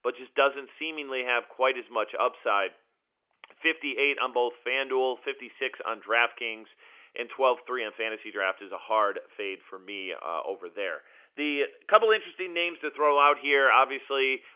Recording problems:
phone-call audio; nothing above 3.5 kHz

